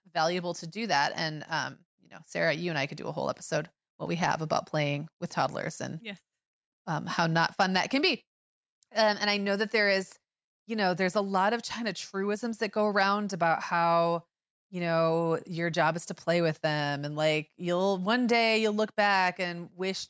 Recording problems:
high frequencies cut off; noticeable; nothing above 8 kHz

